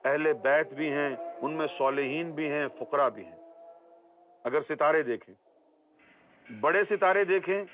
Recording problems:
phone-call audio
traffic noise; noticeable; throughout; 20 dB below the speech

